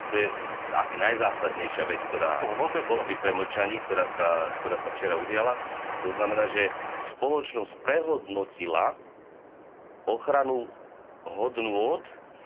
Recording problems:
phone-call audio; poor line
traffic noise; loud; throughout; 7 dB below the speech

